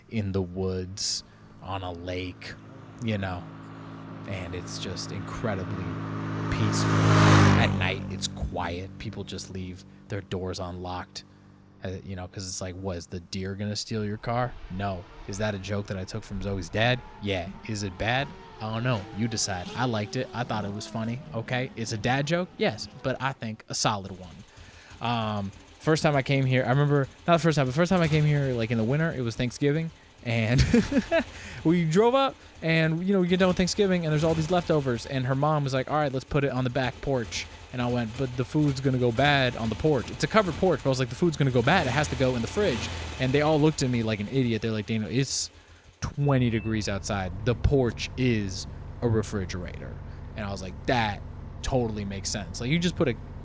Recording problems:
high frequencies cut off; noticeable; nothing above 8 kHz
traffic noise; loud; throughout; 6 dB below the speech

